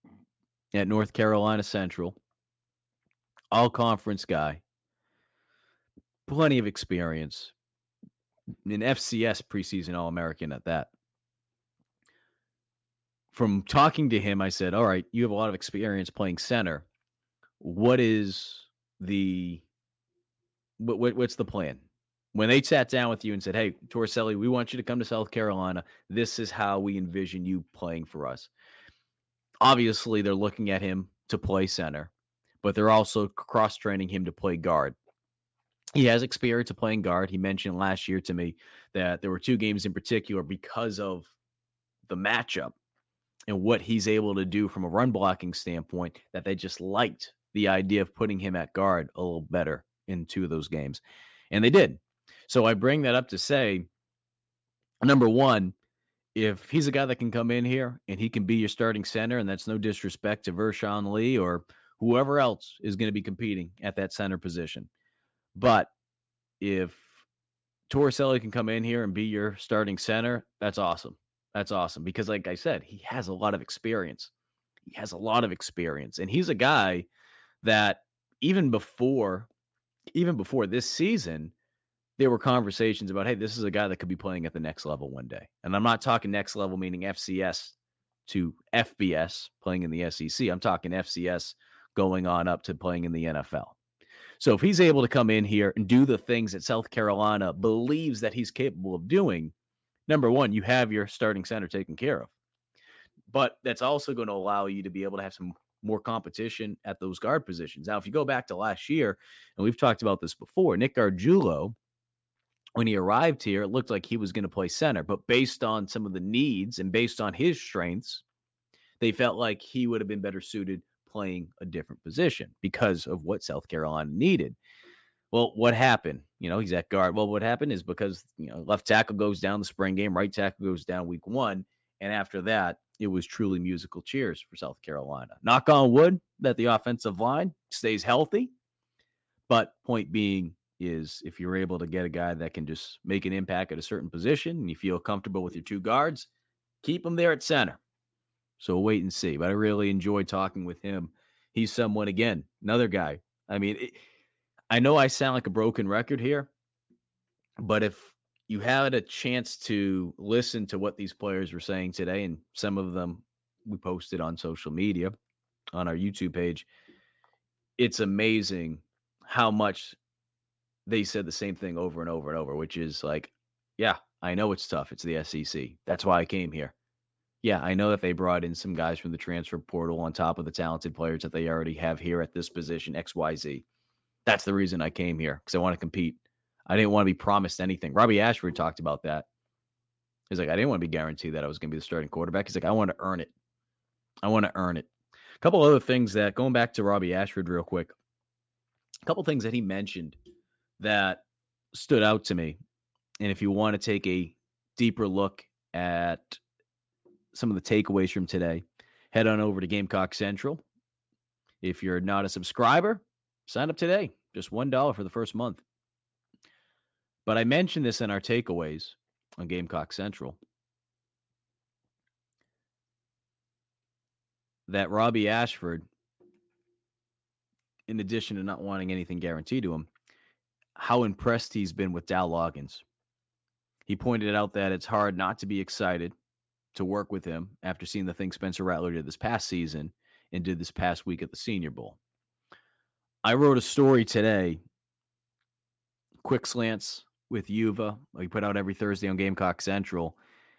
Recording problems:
high frequencies cut off; noticeable; nothing above 8 kHz

